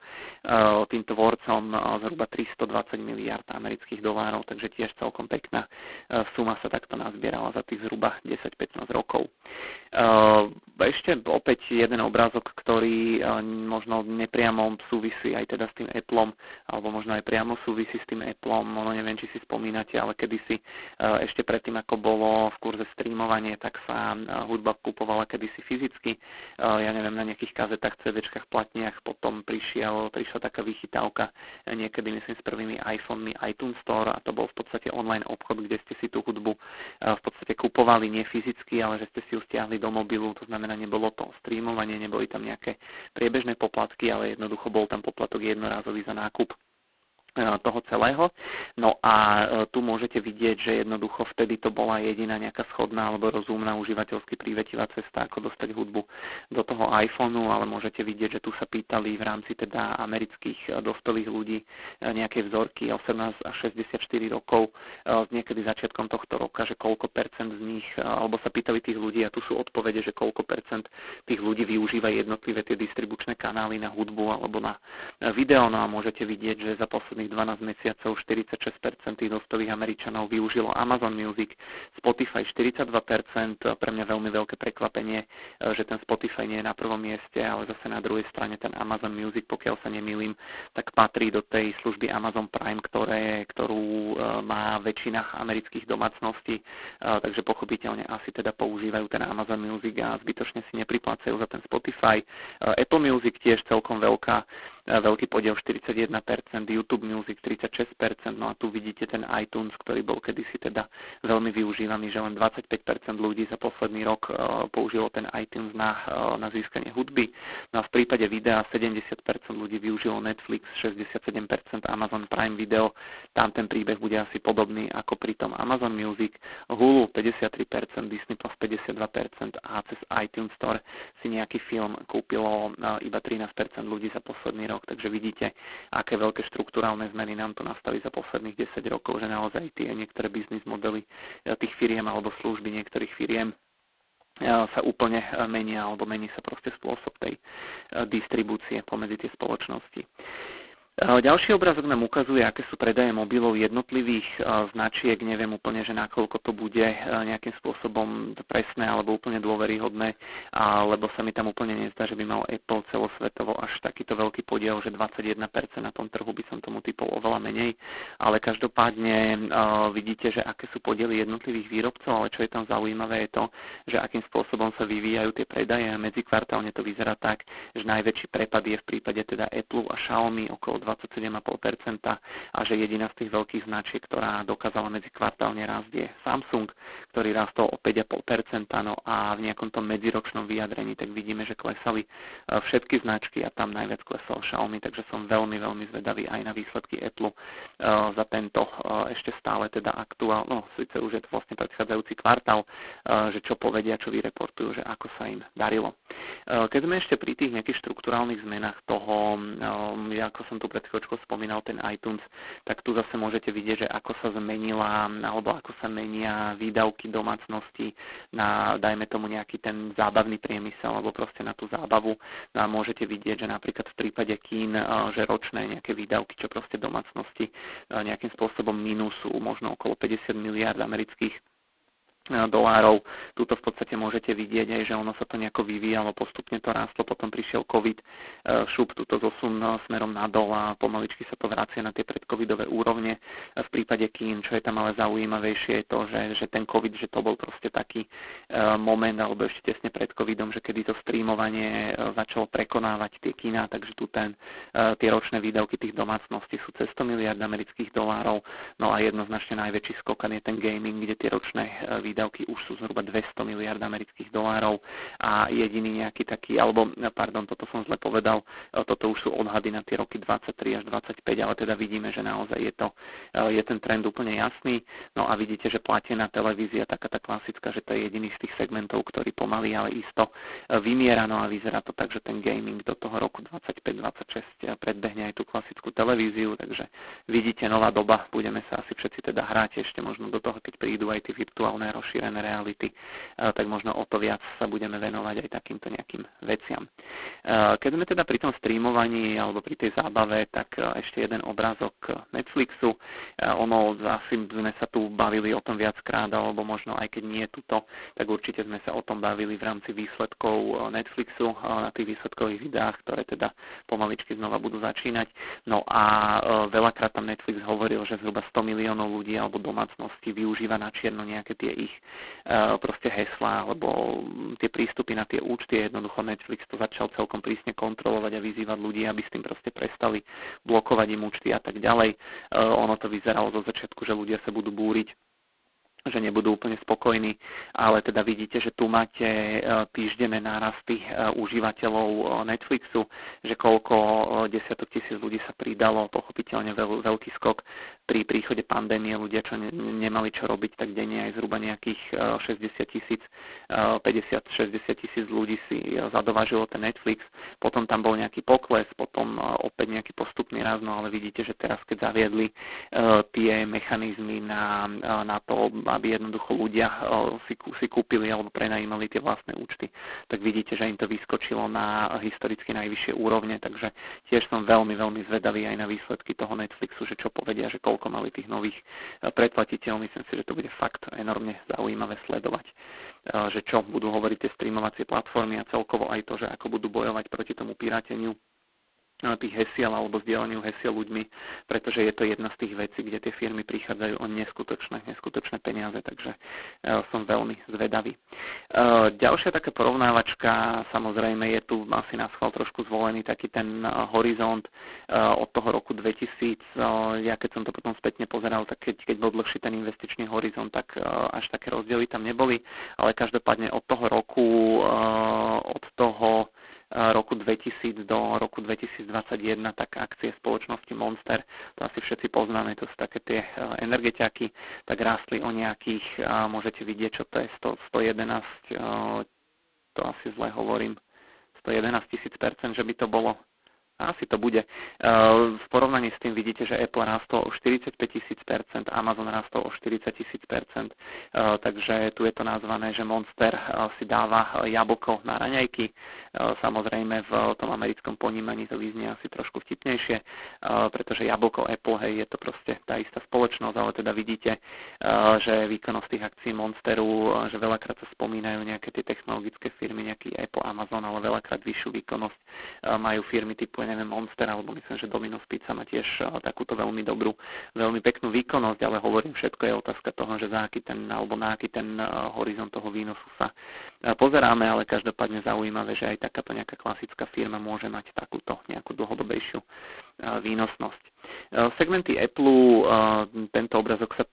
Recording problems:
phone-call audio; poor line; nothing above 4 kHz

